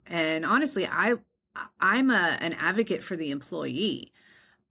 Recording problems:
high frequencies cut off; severe; nothing above 4 kHz

